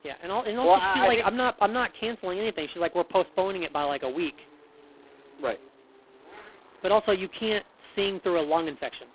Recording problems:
phone-call audio; poor line; nothing above 3.5 kHz
traffic noise; faint; throughout; 30 dB below the speech

